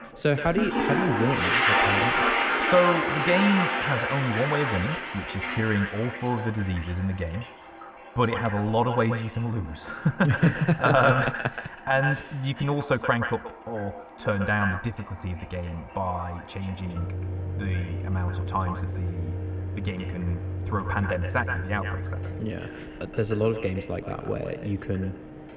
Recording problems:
echo of what is said; strong; throughout; 130 ms later, 9 dB below the speech
high frequencies cut off; severe; nothing above 4 kHz
muffled; very slightly; fading above 3.5 kHz
household noises; very loud; throughout; as loud as the speech

